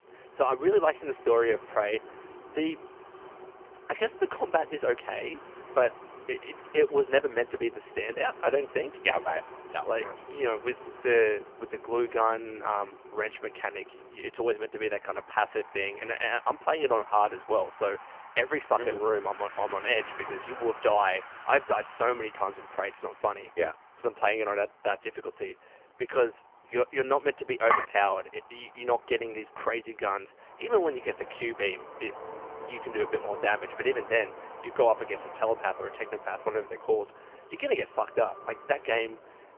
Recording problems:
phone-call audio; poor line; nothing above 3 kHz
traffic noise; noticeable; throughout; 15 dB below the speech
clattering dishes; loud; at 28 s; peak 1 dB above the speech

